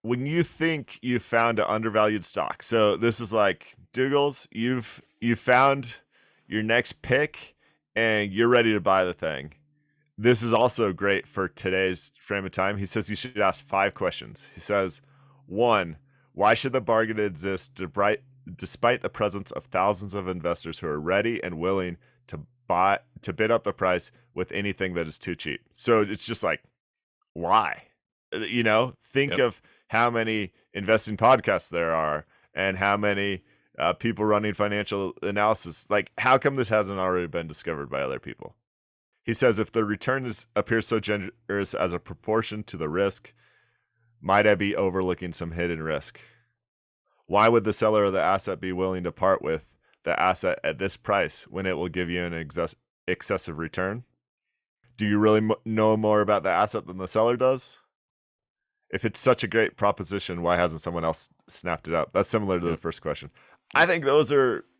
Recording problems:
high frequencies cut off; severe; nothing above 4 kHz

